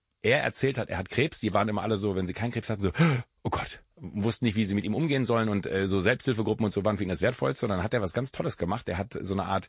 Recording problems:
high frequencies cut off; severe; nothing above 4 kHz
garbled, watery; slightly

